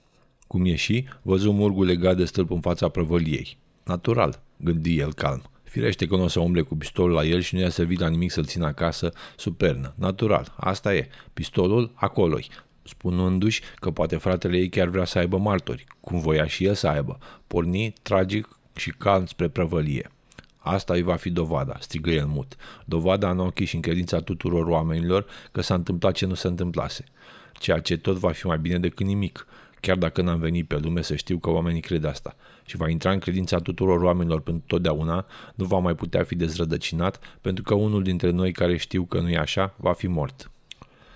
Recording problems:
high frequencies cut off; noticeable; nothing above 8 kHz

